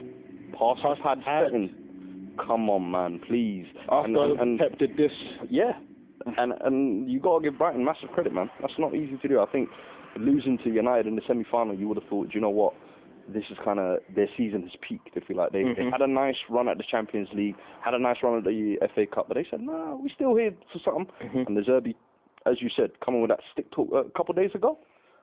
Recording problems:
phone-call audio
traffic noise; faint; throughout; 20 dB below the speech

